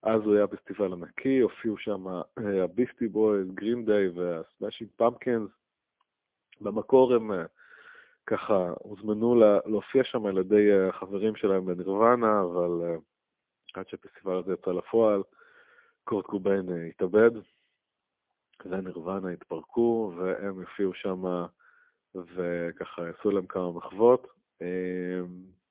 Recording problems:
phone-call audio; poor line; nothing above 3.5 kHz

